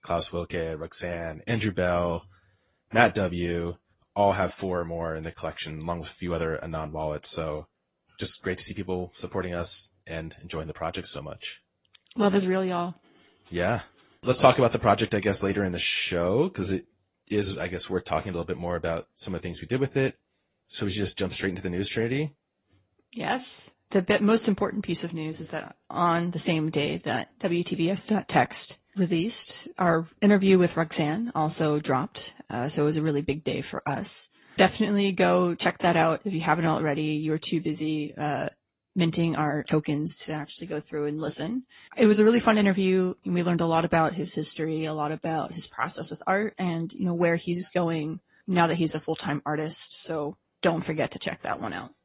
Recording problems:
high frequencies cut off; severe; nothing above 4 kHz
garbled, watery; slightly

